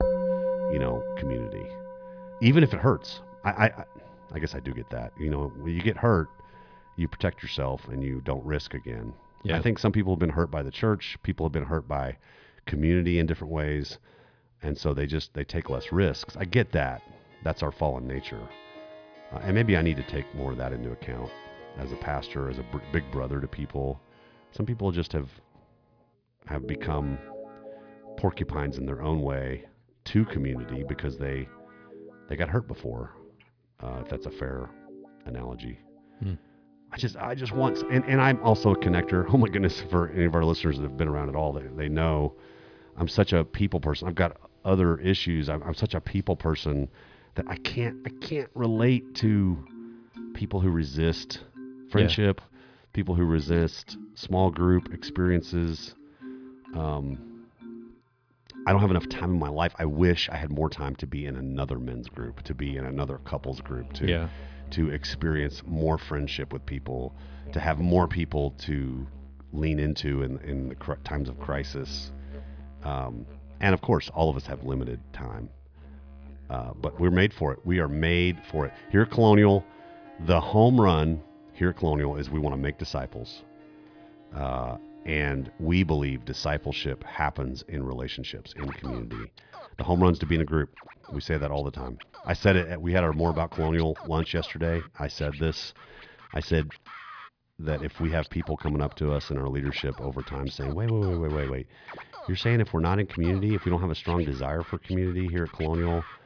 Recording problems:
high frequencies cut off; noticeable; nothing above 5.5 kHz
background music; noticeable; throughout; 15 dB below the speech

